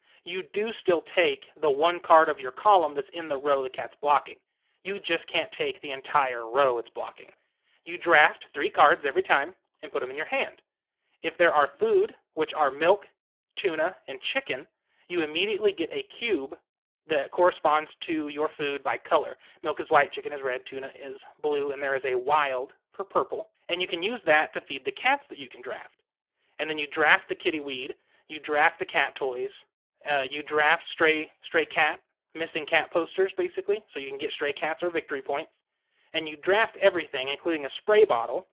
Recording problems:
phone-call audio; poor line; nothing above 3 kHz

